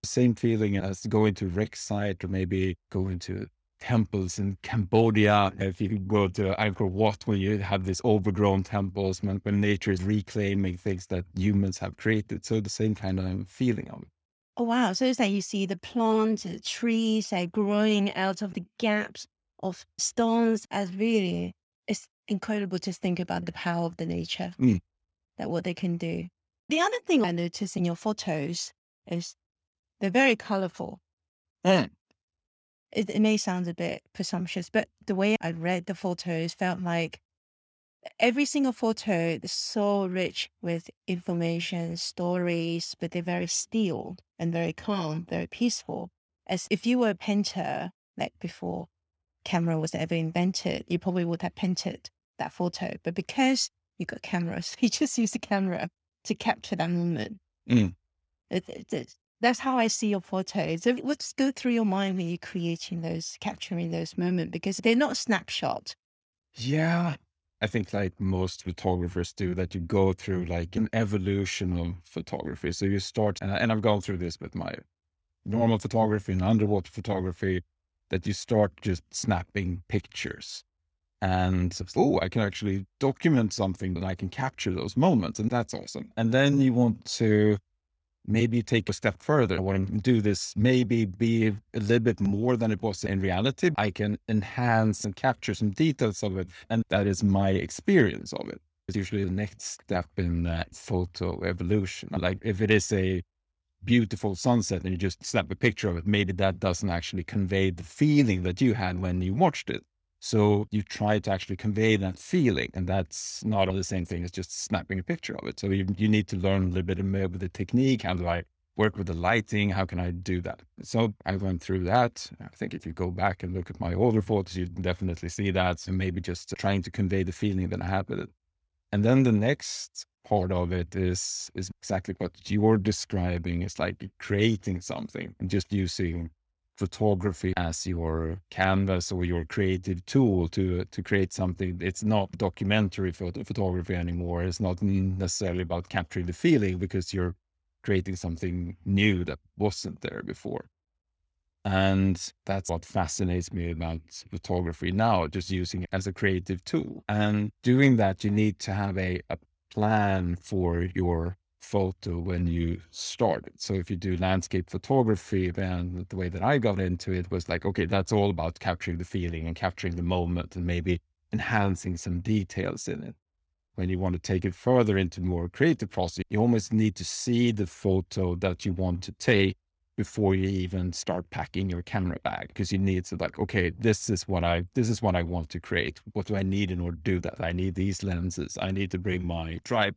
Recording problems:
high frequencies cut off; noticeable; nothing above 8 kHz

